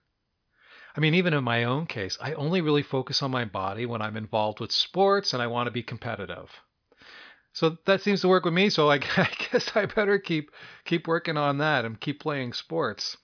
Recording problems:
high frequencies cut off; noticeable; nothing above 5.5 kHz

